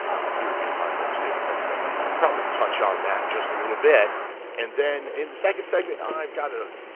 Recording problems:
phone-call audio; nothing above 3 kHz
traffic noise; loud; throughout; 2 dB below the speech

